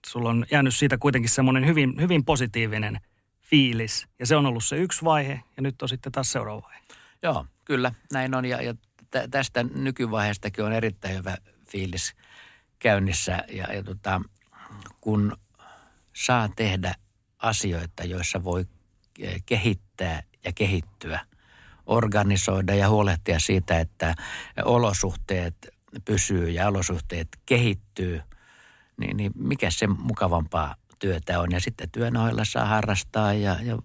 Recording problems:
high frequencies cut off; noticeable; nothing above 8 kHz

